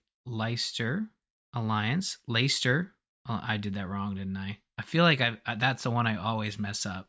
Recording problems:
high frequencies cut off; noticeable; nothing above 8 kHz

